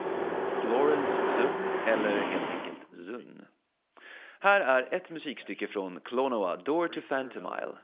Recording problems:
phone-call audio; nothing above 3.5 kHz
traffic noise; loud; until 2.5 s; 1 dB below the speech
voice in the background; faint; throughout; 25 dB below the speech

